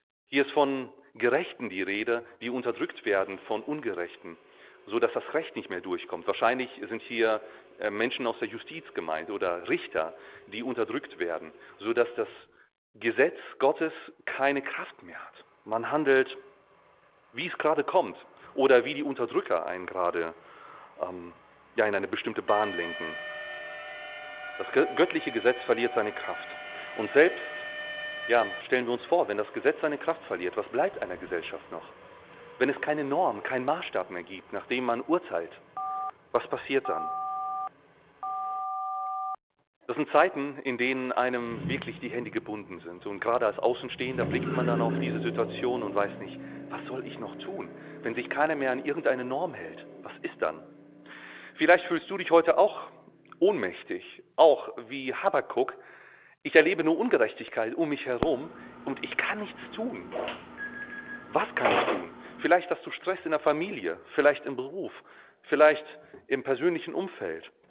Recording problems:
phone-call audio; nothing above 3.5 kHz
traffic noise; noticeable; throughout; 15 dB below the speech
alarm; noticeable; from 22 to 29 s; peak 6 dB below the speech
phone ringing; noticeable; from 36 to 39 s; peak 4 dB below the speech
phone ringing; loud; from 58 s to 1:02; peak 3 dB above the speech

